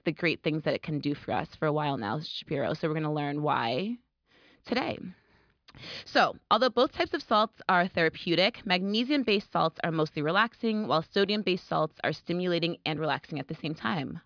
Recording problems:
high frequencies cut off; noticeable; nothing above 5.5 kHz

